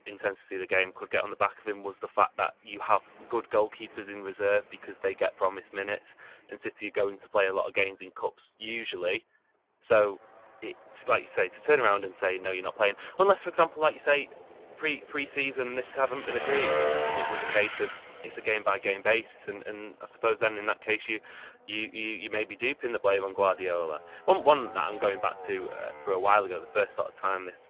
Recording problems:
phone-call audio; poor line
traffic noise; loud; throughout; 7 dB below the speech

